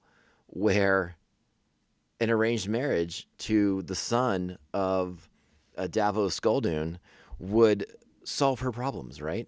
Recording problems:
high frequencies cut off; noticeable; nothing above 8 kHz

